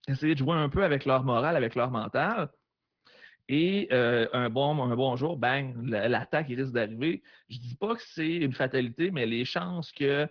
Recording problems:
high frequencies cut off; noticeable; nothing above 5.5 kHz
garbled, watery; slightly

